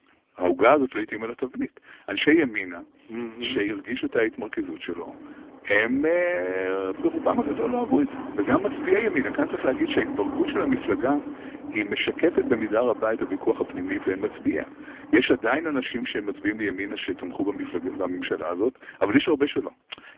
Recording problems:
phone-call audio; poor line; nothing above 3.5 kHz
traffic noise; noticeable; throughout; 10 dB below the speech

